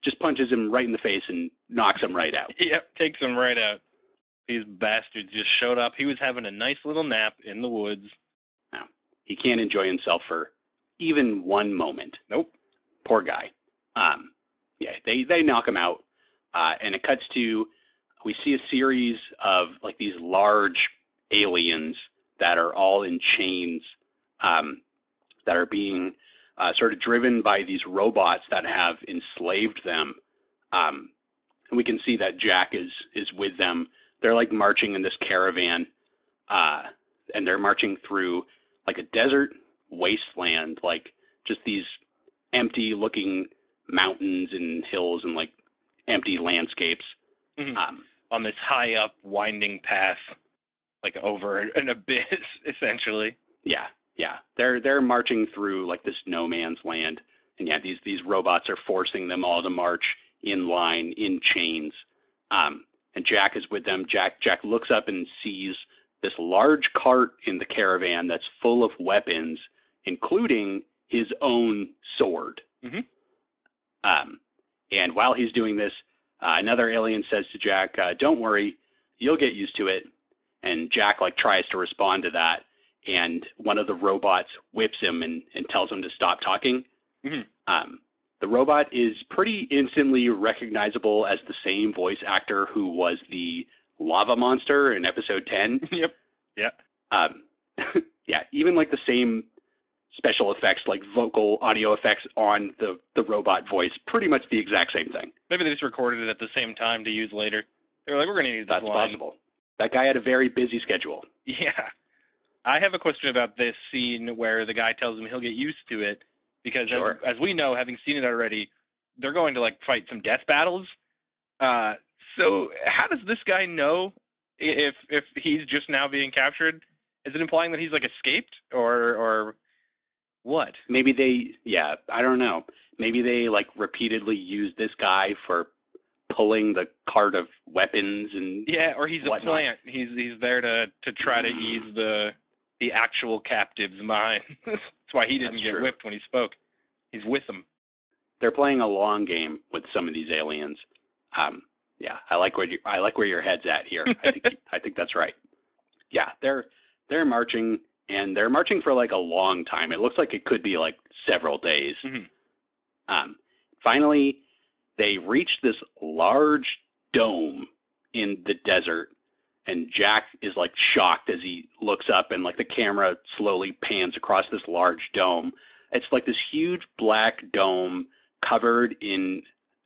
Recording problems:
phone-call audio; nothing above 3.5 kHz

